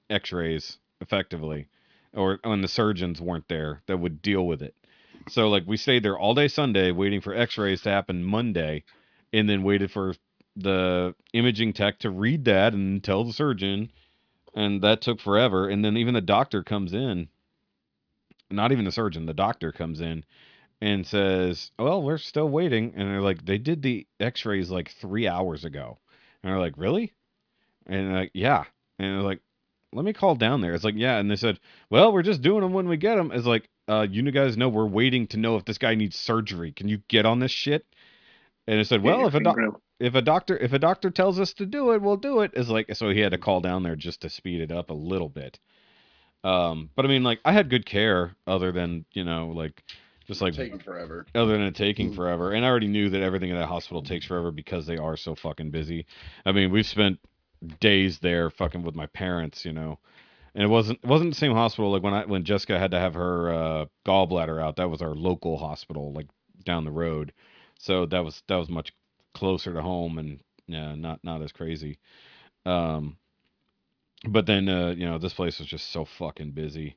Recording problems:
high frequencies cut off; noticeable; nothing above 5.5 kHz

